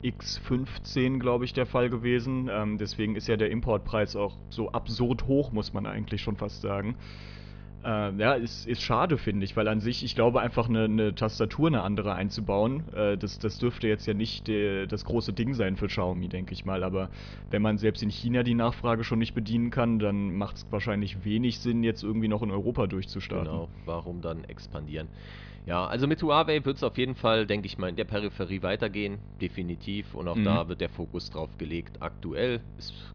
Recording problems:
high frequencies cut off; noticeable; nothing above 5.5 kHz
electrical hum; faint; throughout; 50 Hz, 25 dB below the speech

